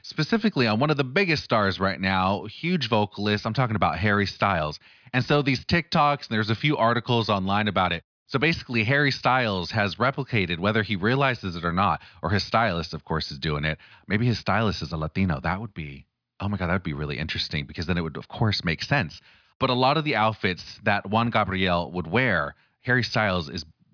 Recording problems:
high frequencies cut off; noticeable; nothing above 5.5 kHz

